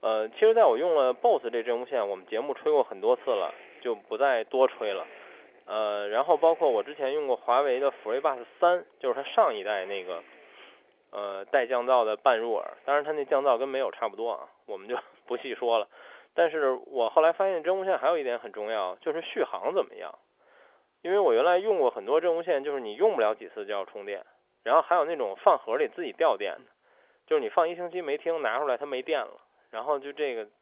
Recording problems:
phone-call audio; nothing above 3.5 kHz
traffic noise; faint; throughout; 25 dB below the speech

